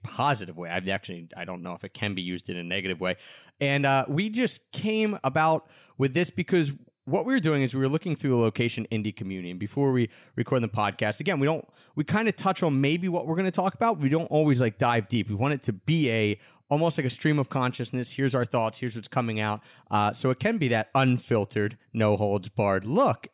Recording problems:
high frequencies cut off; severe; nothing above 4 kHz

